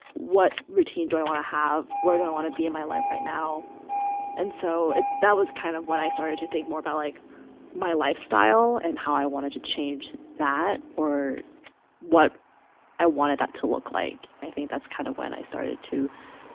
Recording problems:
phone-call audio; nothing above 3 kHz
traffic noise; loud; throughout; 8 dB below the speech

